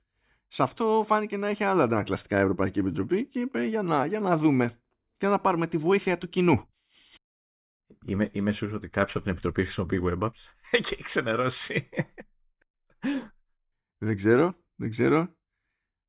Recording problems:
high frequencies cut off; severe; nothing above 4 kHz

